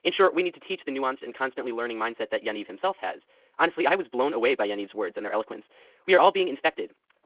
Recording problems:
wrong speed, natural pitch; too fast; 1.5 times normal speed
phone-call audio

